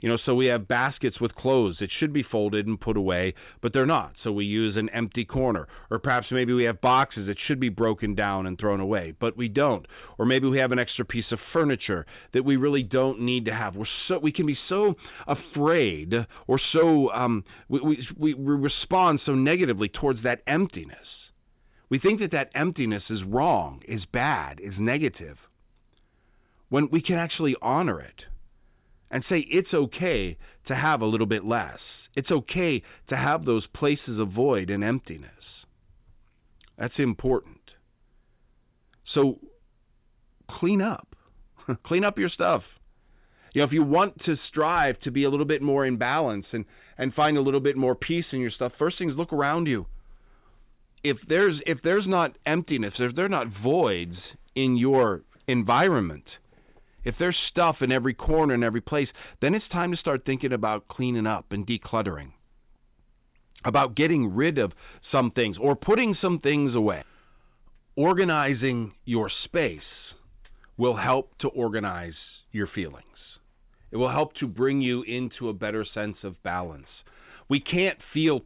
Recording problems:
high frequencies cut off; severe; nothing above 4 kHz

